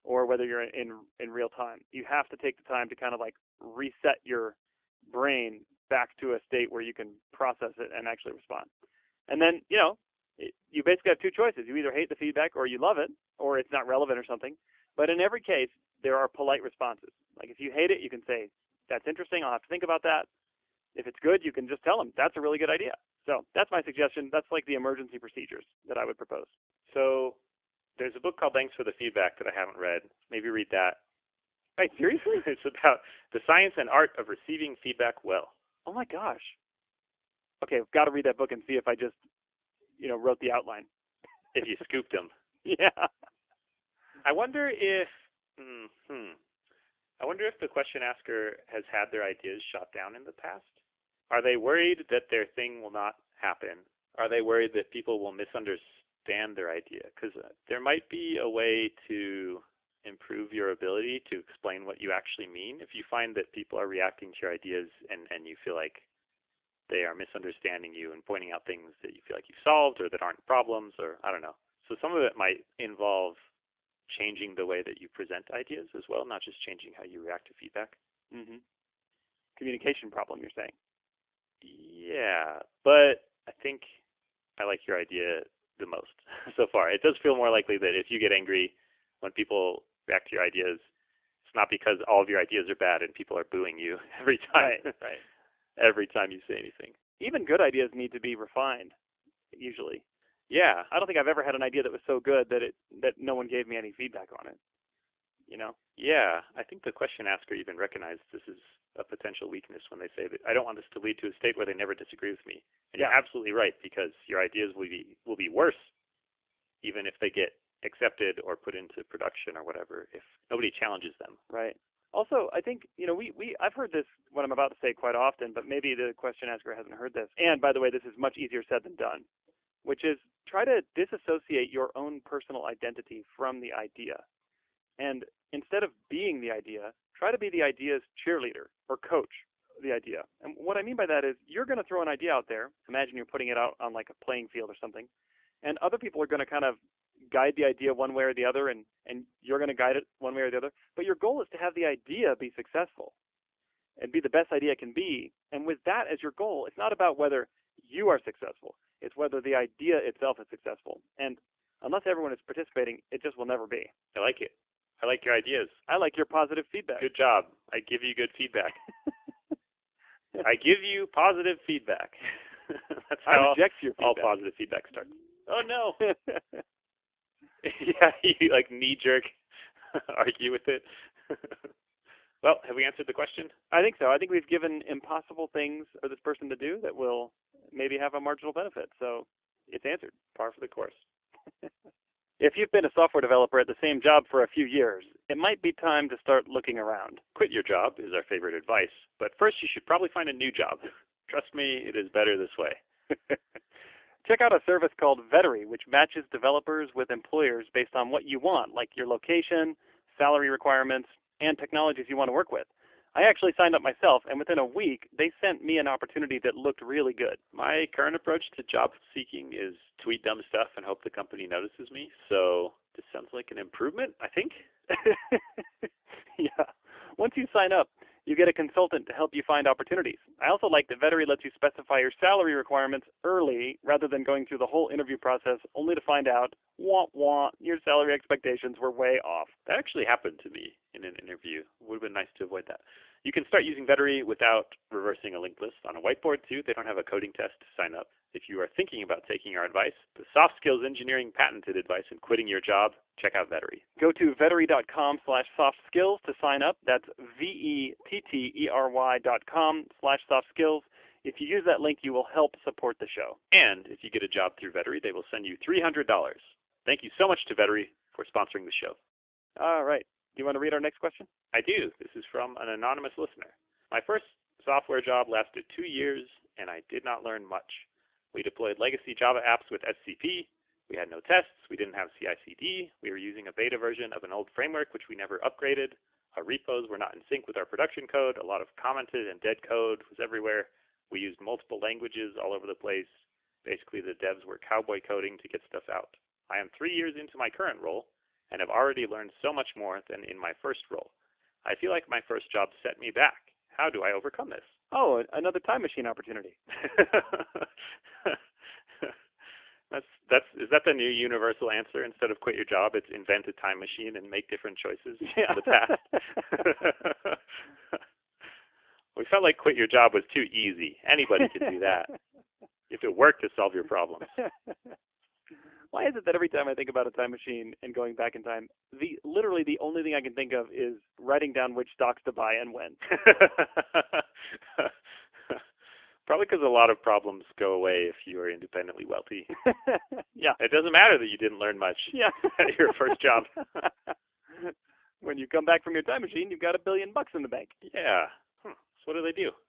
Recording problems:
phone-call audio; nothing above 3 kHz

